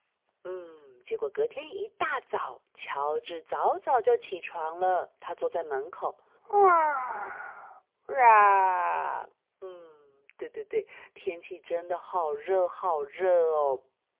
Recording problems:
phone-call audio; poor line; nothing above 3.5 kHz

